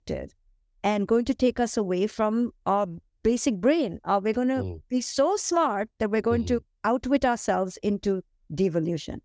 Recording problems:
high frequencies cut off; noticeable; nothing above 8 kHz

